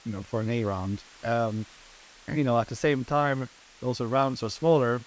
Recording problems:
high frequencies cut off; noticeable; nothing above 8 kHz
hiss; faint; throughout; 25 dB below the speech

